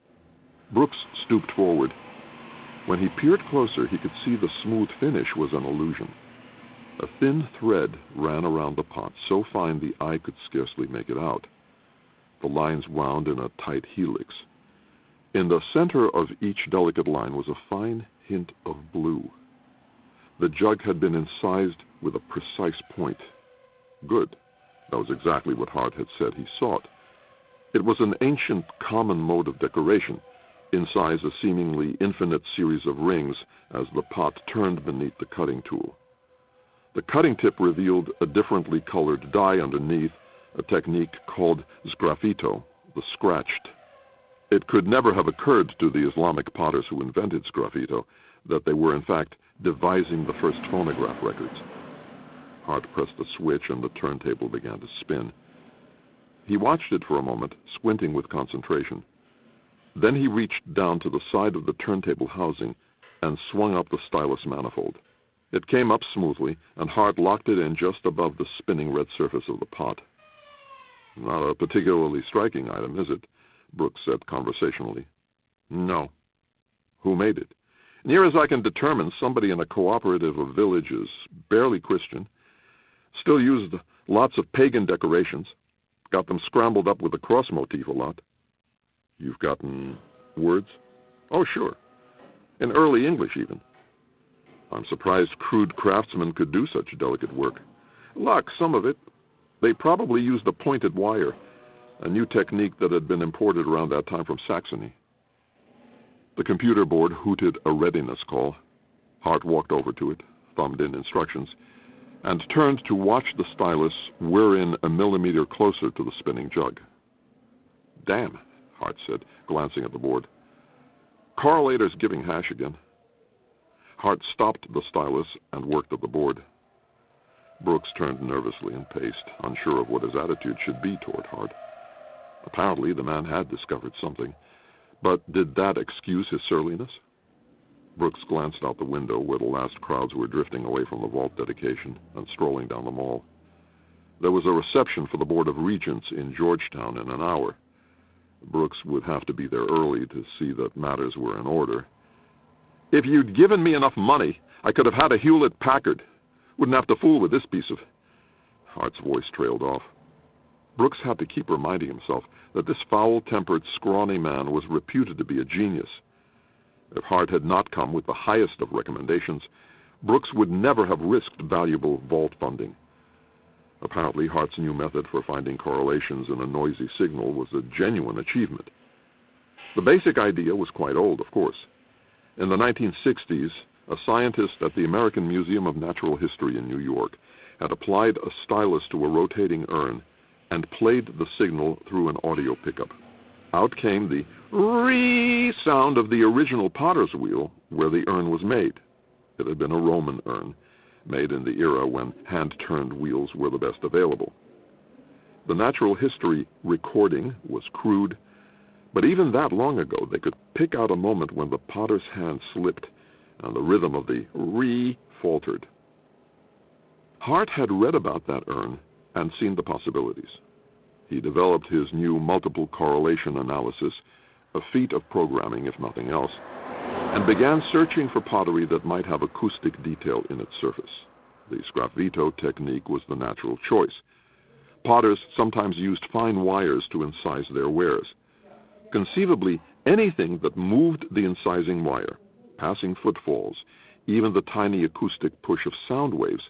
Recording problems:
phone-call audio; poor line; nothing above 3.5 kHz
traffic noise; faint; throughout; 25 dB below the speech

